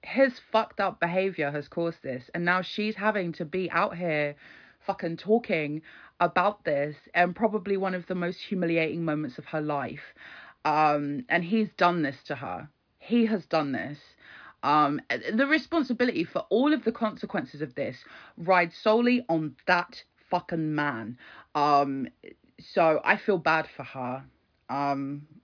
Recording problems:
high frequencies cut off; noticeable; nothing above 5.5 kHz

